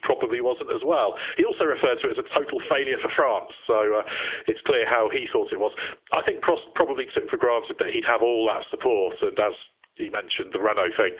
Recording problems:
squashed, flat; heavily
phone-call audio; nothing above 3.5 kHz

